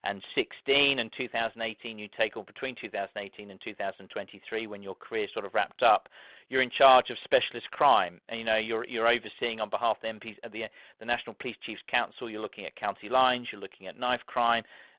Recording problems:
phone-call audio

